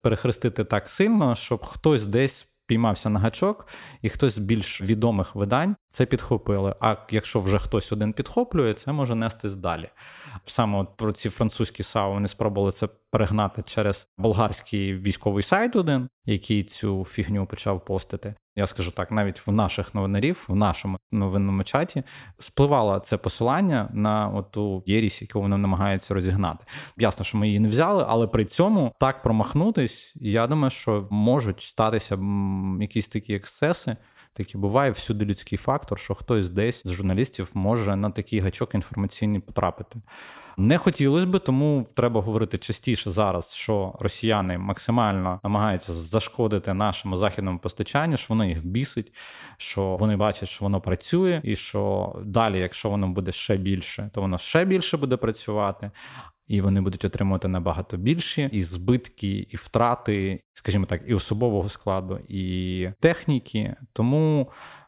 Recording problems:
high frequencies cut off; severe; nothing above 4 kHz

